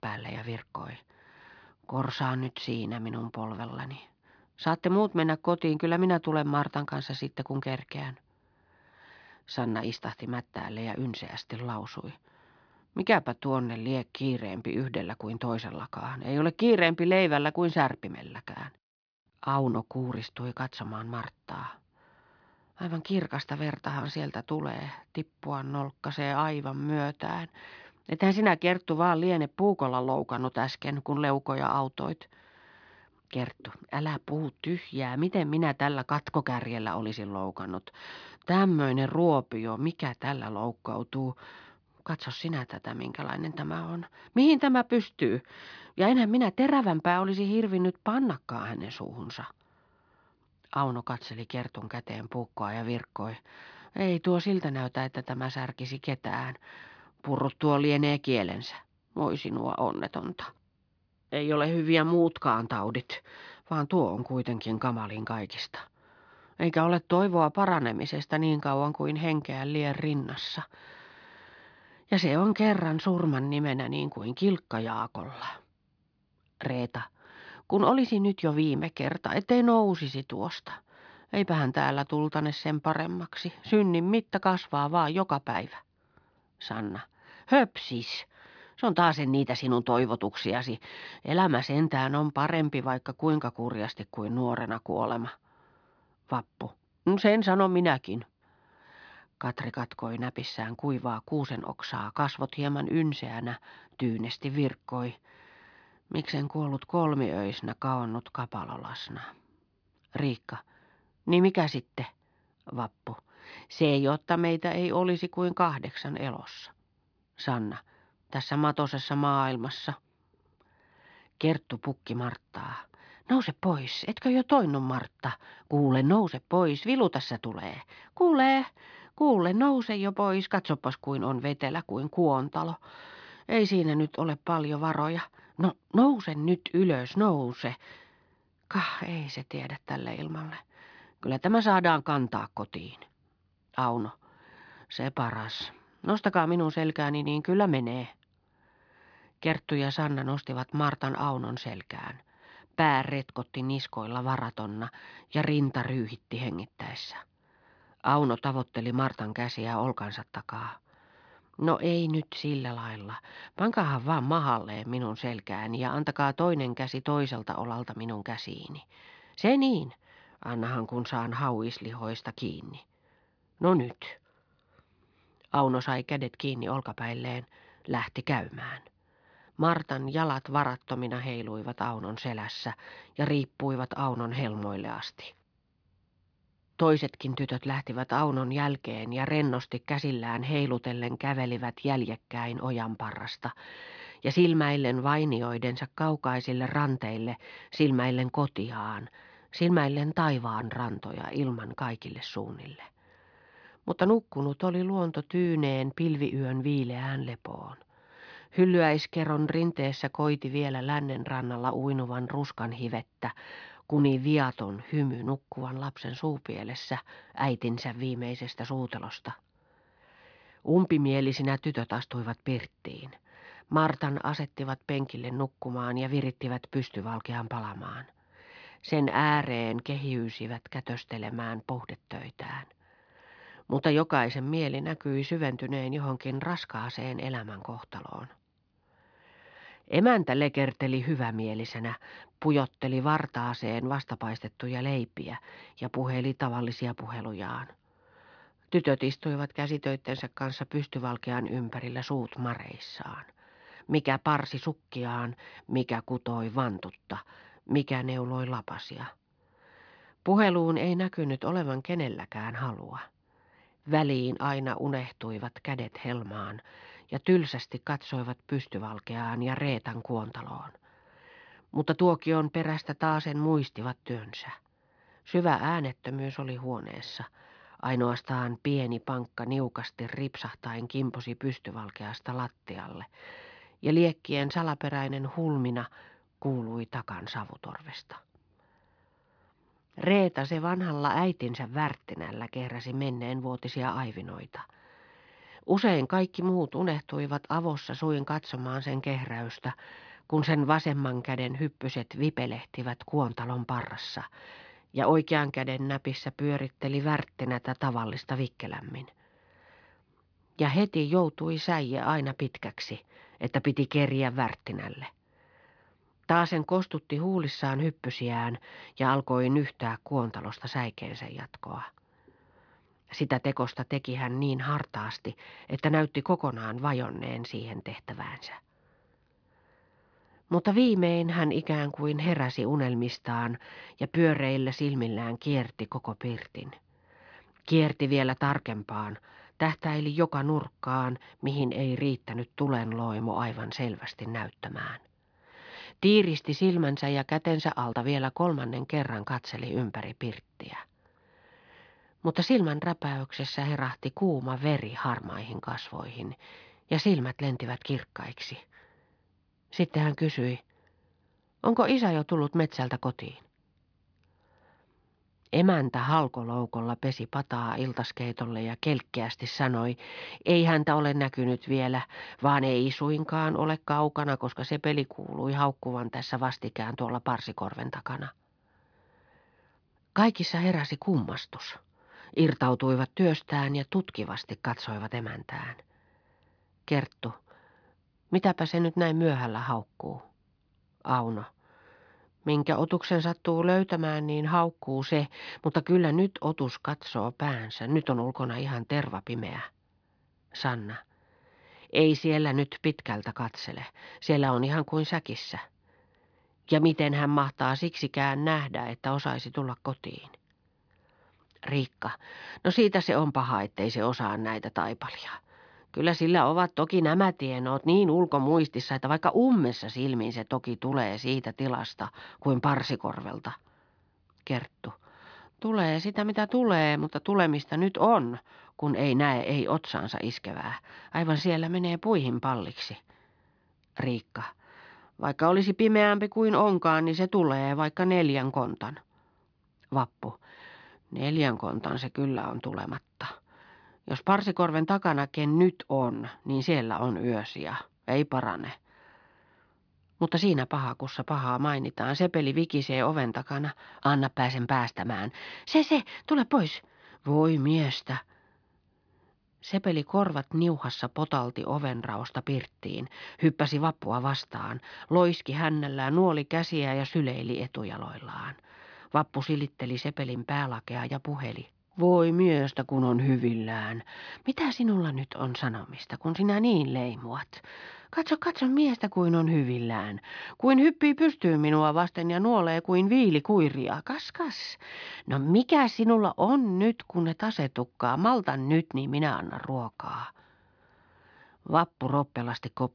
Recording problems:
high frequencies cut off; noticeable; nothing above 5.5 kHz

